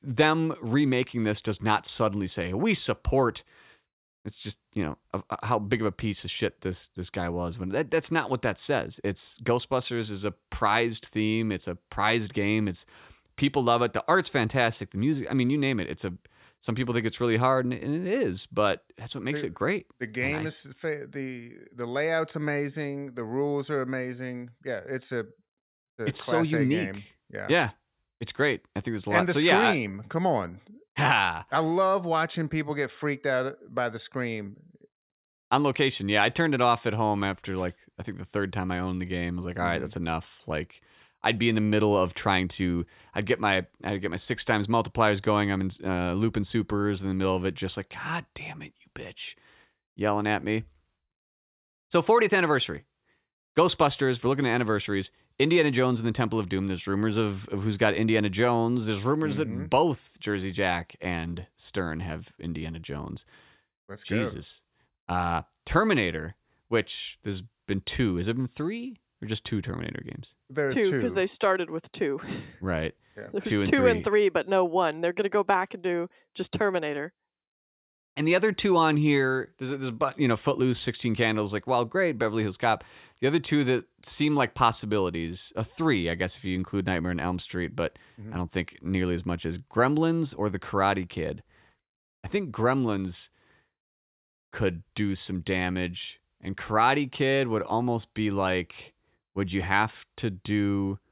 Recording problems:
high frequencies cut off; severe; nothing above 4 kHz

